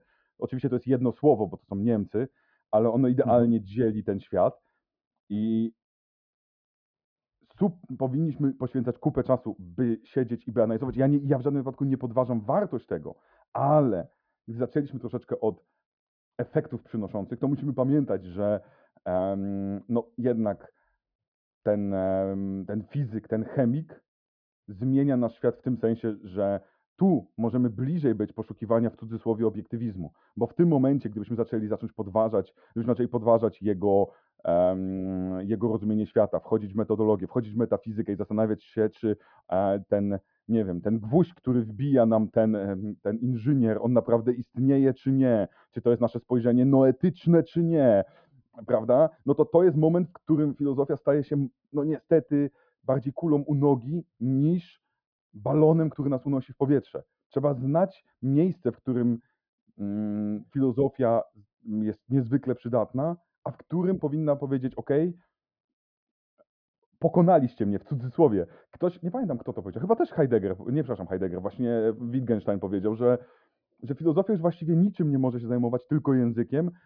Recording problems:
high frequencies cut off; noticeable; nothing above 5.5 kHz
muffled; very slightly; fading above 1.5 kHz

